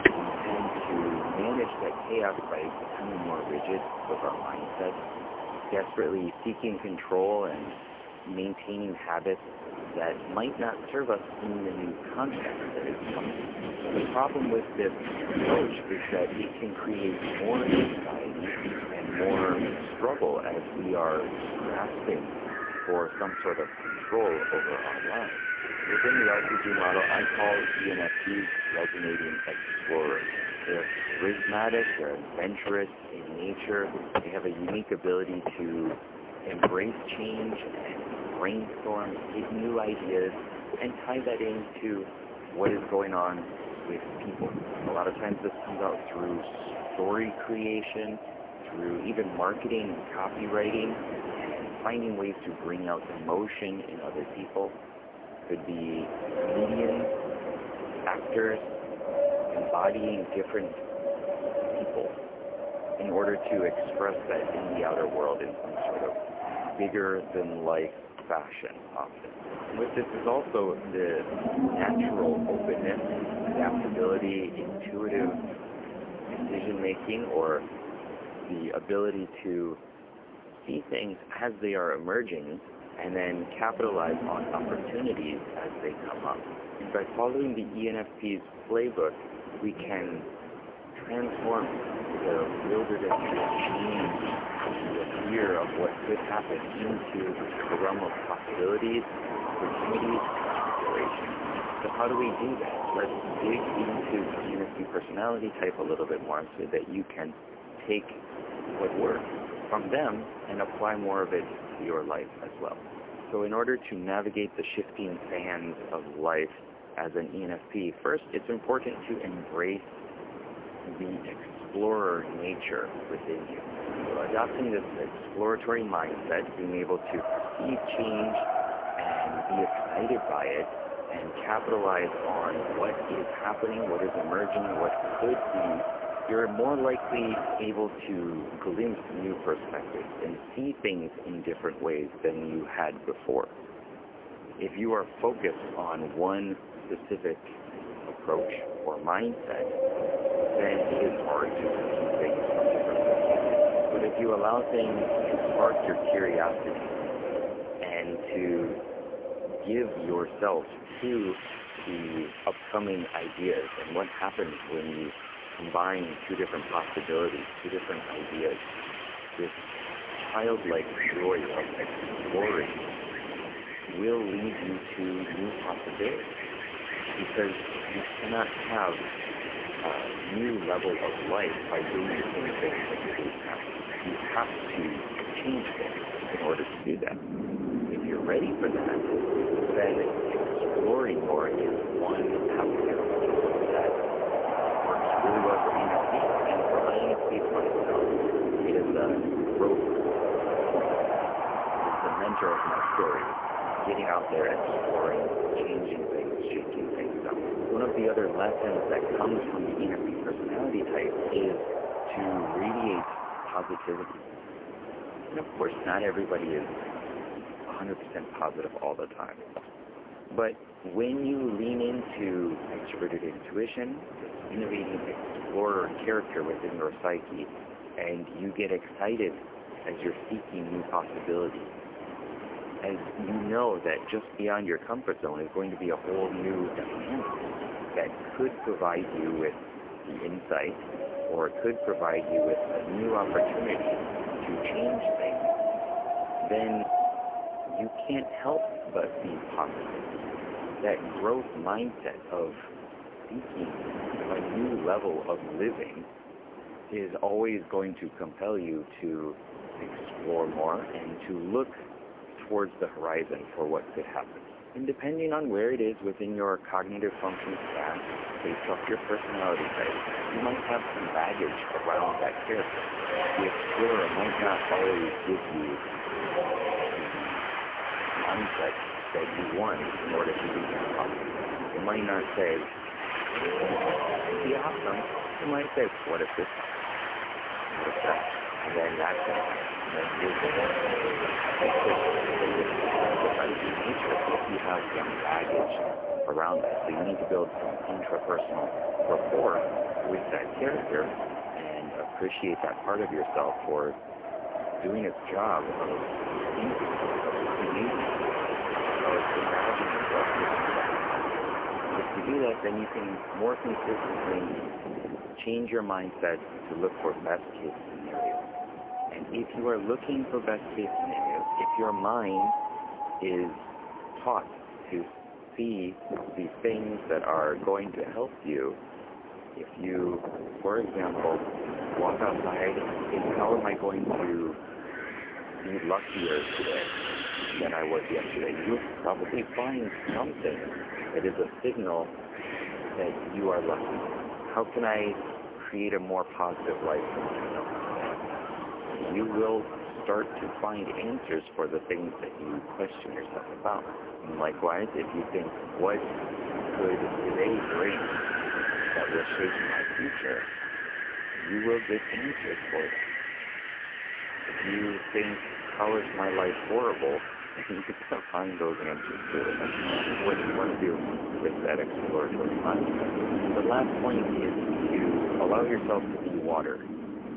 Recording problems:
phone-call audio; poor line; nothing above 3 kHz
wind in the background; loud; throughout; as loud as the speech

